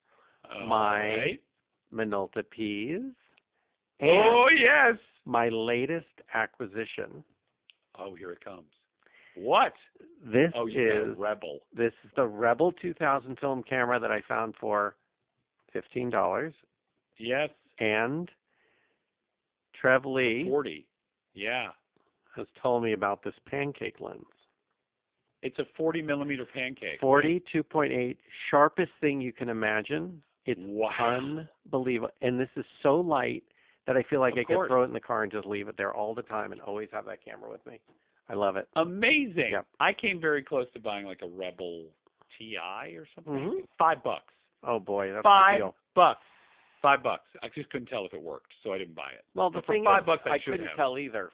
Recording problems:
phone-call audio; poor line; nothing above 3.5 kHz

